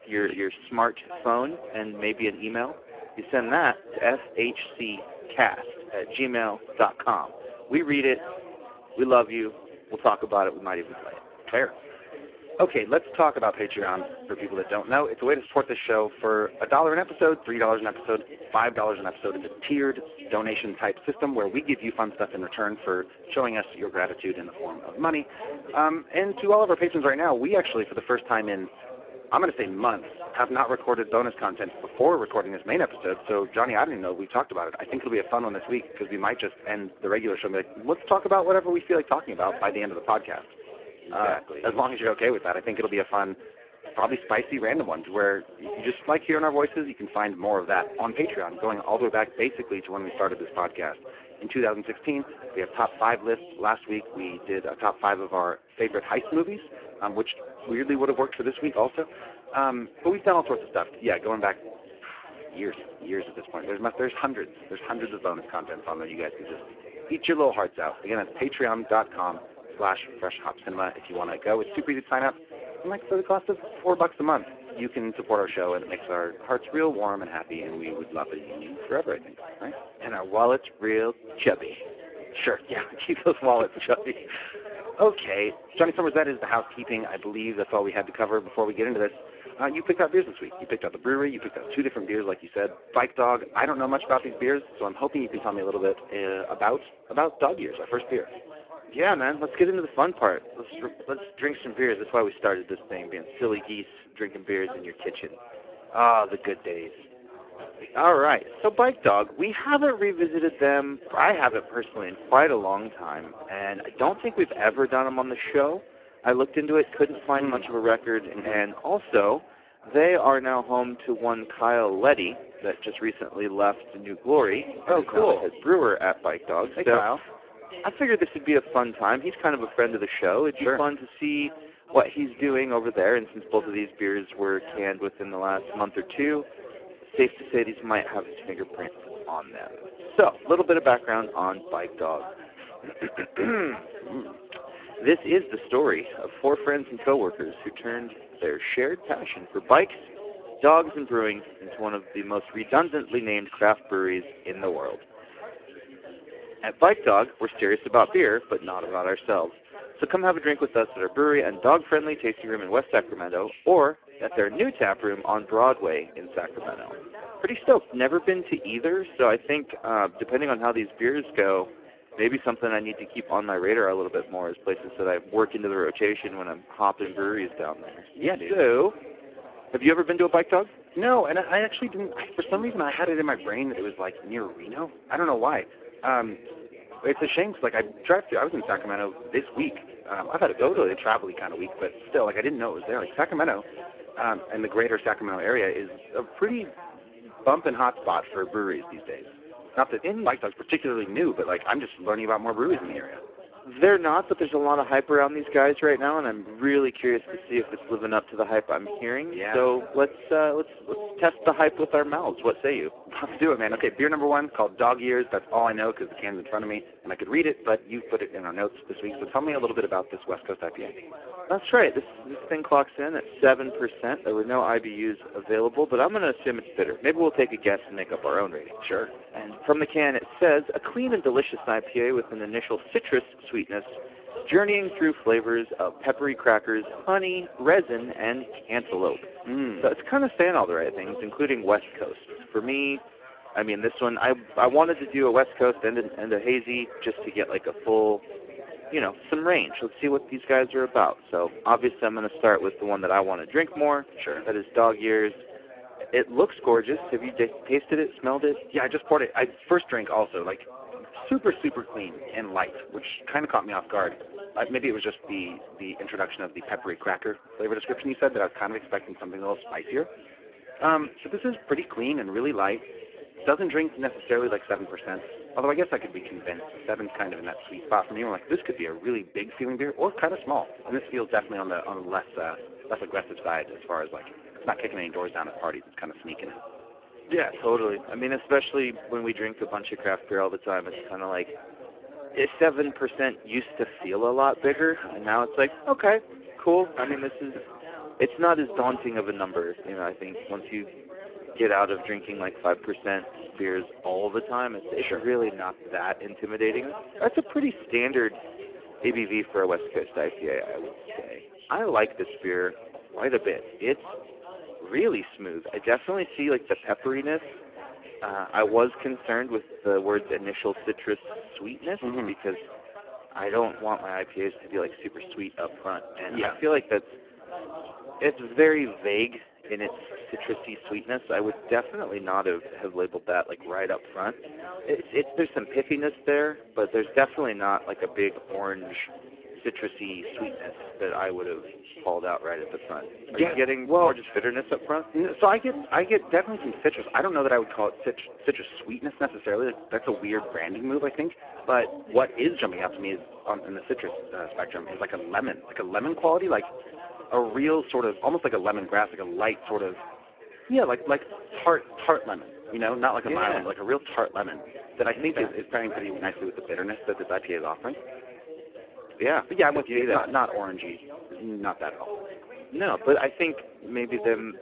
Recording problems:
phone-call audio; poor line
background chatter; noticeable; throughout; 3 voices, 15 dB below the speech

